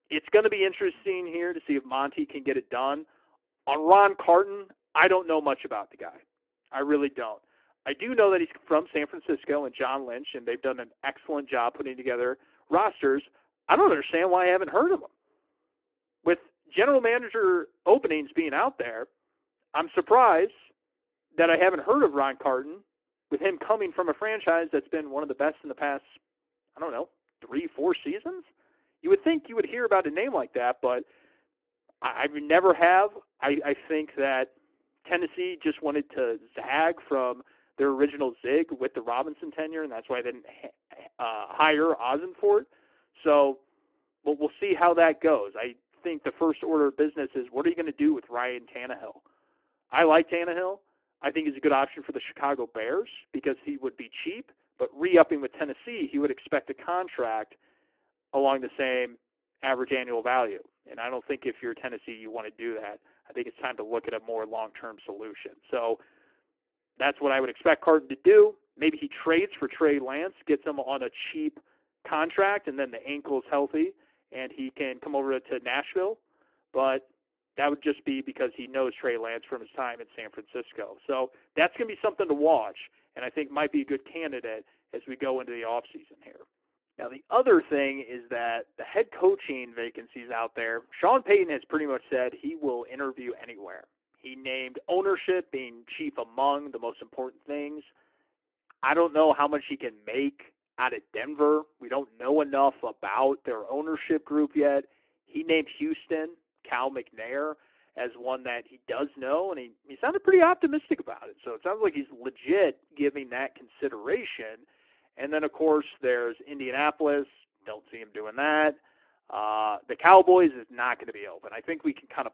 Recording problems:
phone-call audio

